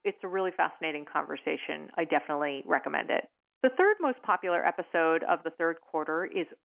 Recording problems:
muffled; very; fading above 3 kHz
phone-call audio

